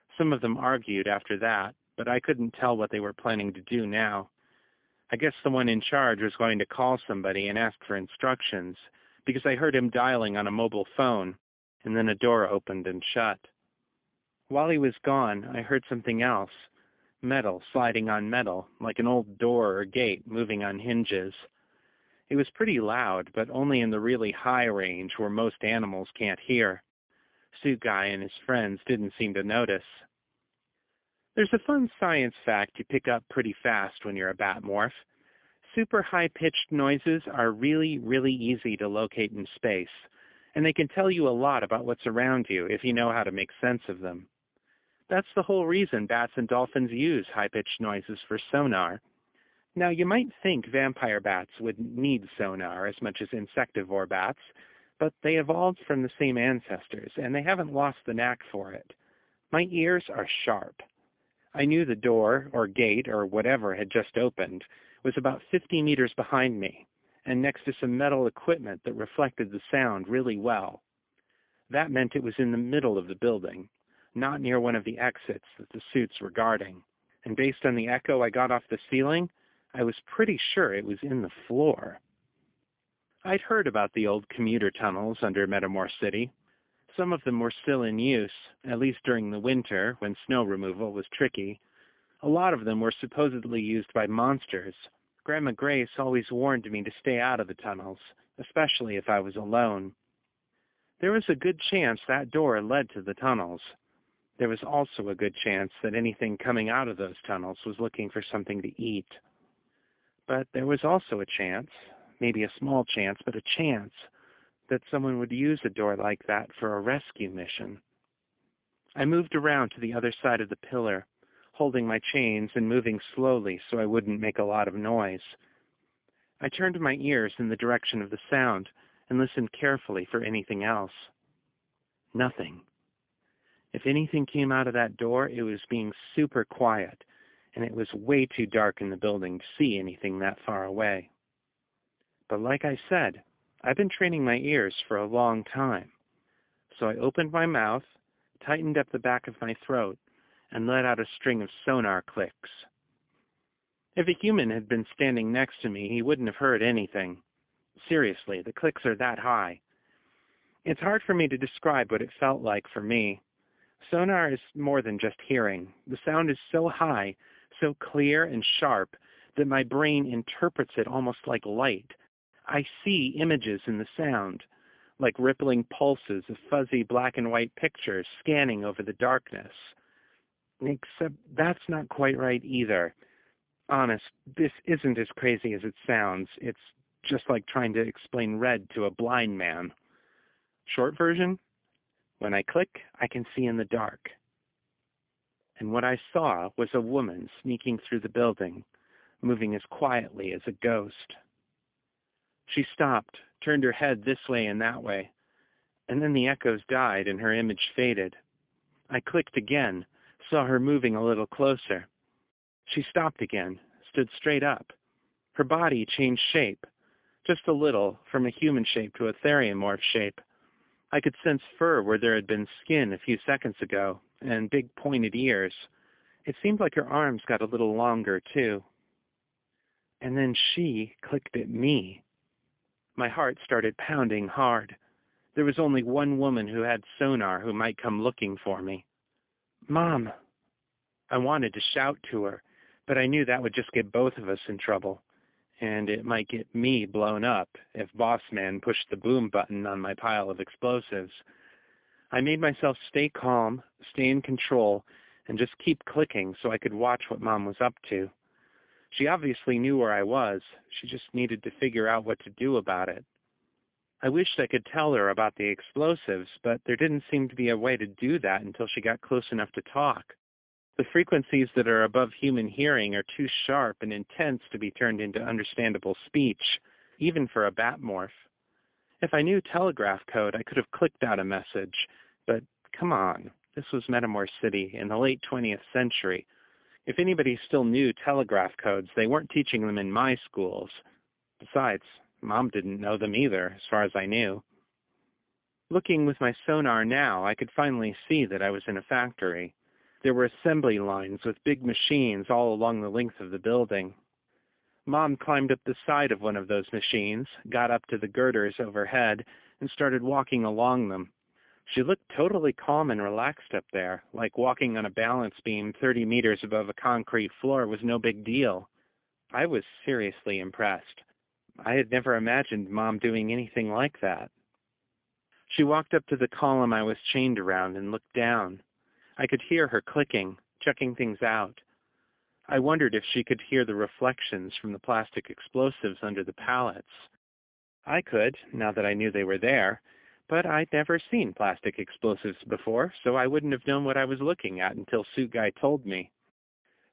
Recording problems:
phone-call audio; poor line; nothing above 3.5 kHz

